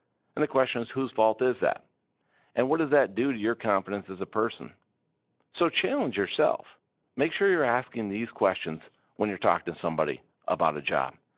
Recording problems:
phone-call audio

